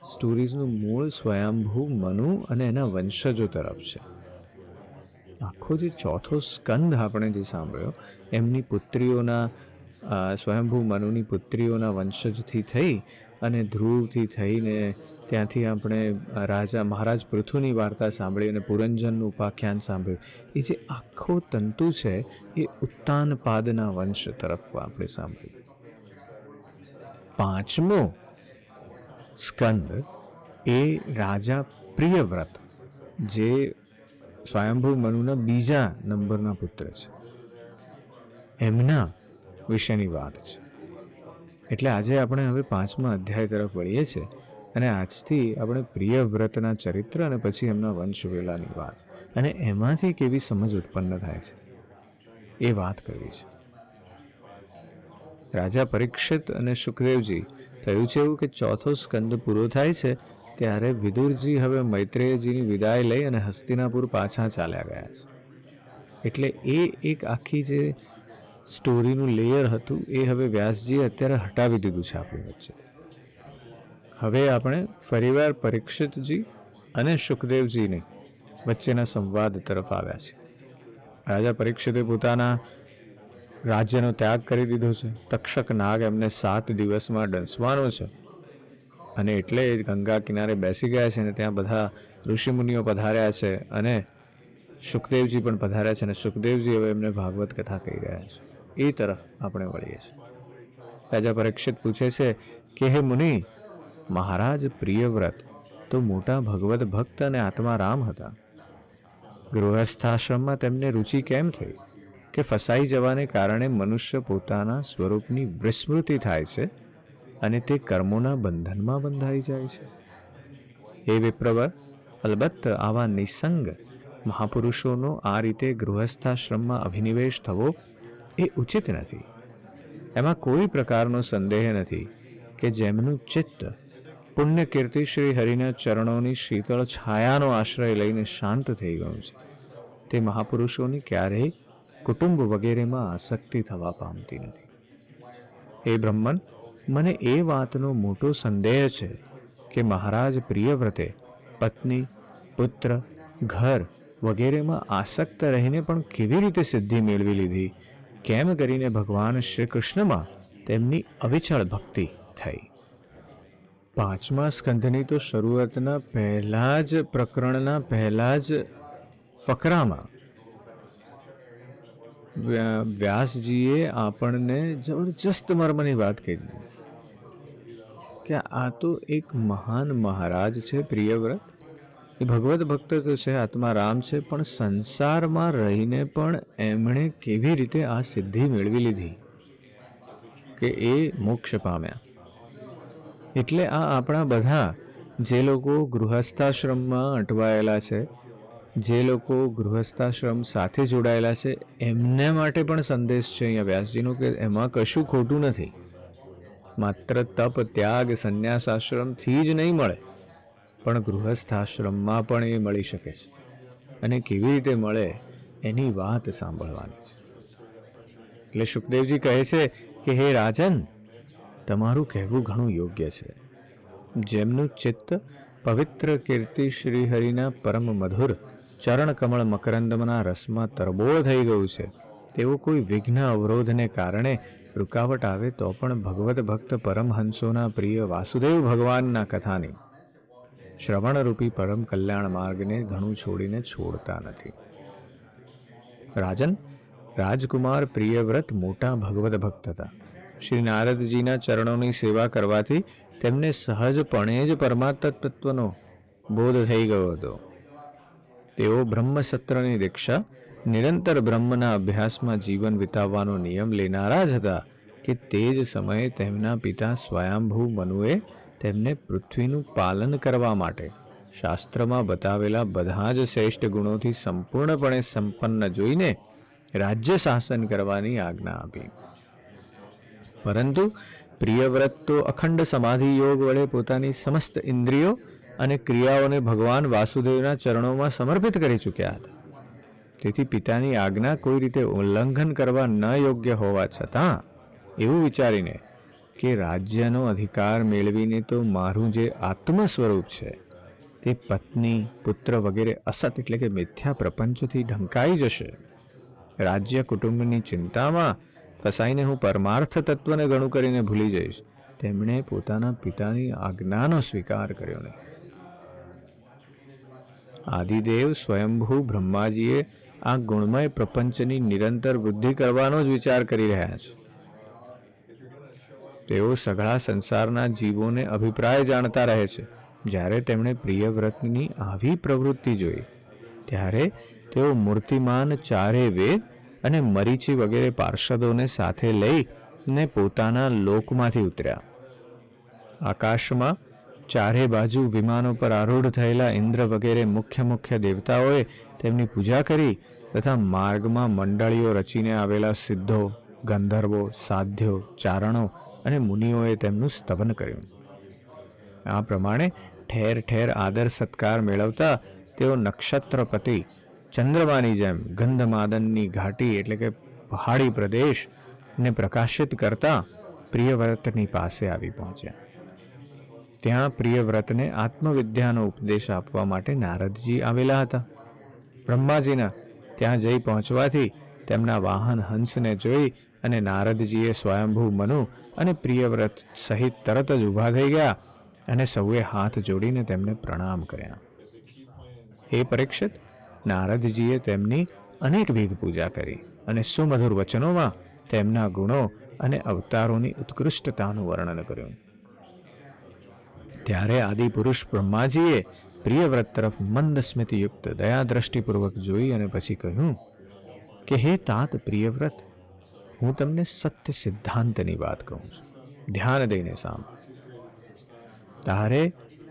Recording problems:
high frequencies cut off; severe; nothing above 4 kHz
distortion; slight; 5% of the sound clipped
background chatter; faint; throughout; 4 voices, 25 dB below the speech
uneven, jittery; strongly; from 56 s to 6:36

